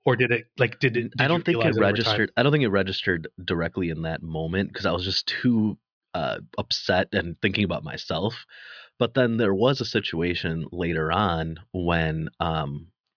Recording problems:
high frequencies cut off; noticeable; nothing above 5.5 kHz

